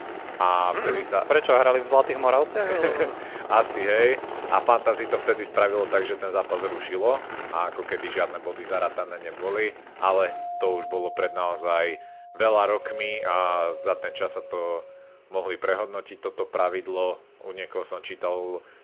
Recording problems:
phone-call audio
traffic noise; noticeable; throughout; 10 dB below the speech
doorbell; noticeable; from 10 to 15 s; peak 8 dB below the speech

